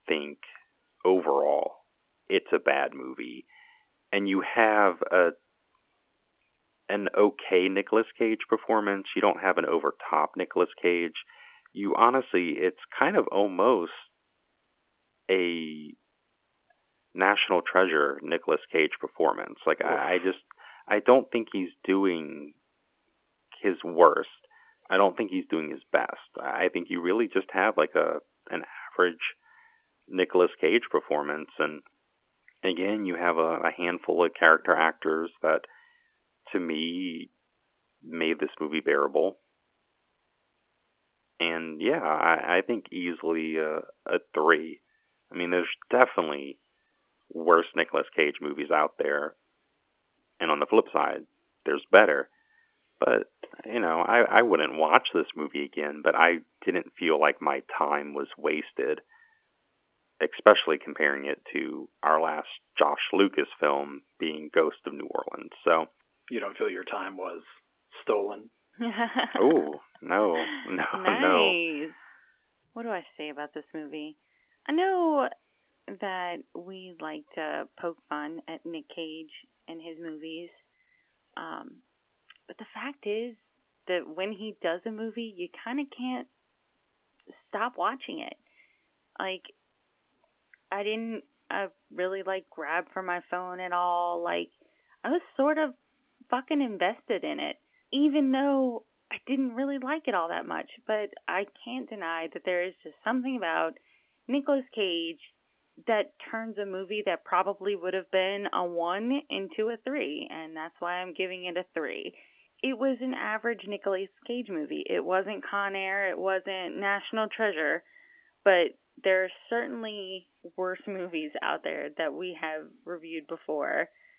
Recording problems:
phone-call audio; nothing above 3.5 kHz

